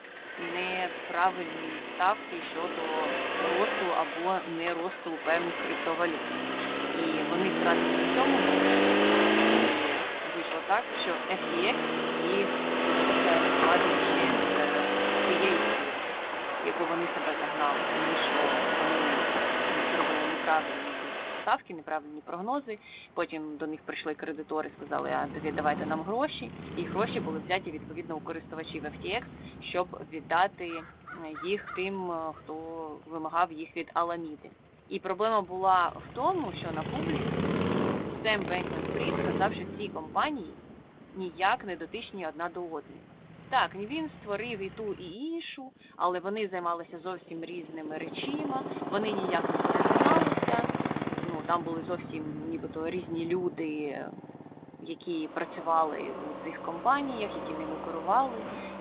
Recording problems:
phone-call audio; nothing above 4 kHz
traffic noise; very loud; throughout; 3 dB above the speech

